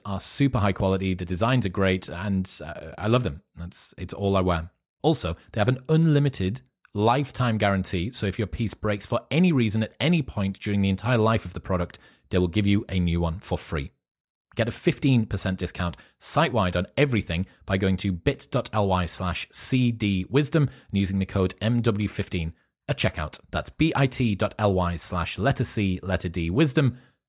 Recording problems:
high frequencies cut off; severe; nothing above 4 kHz

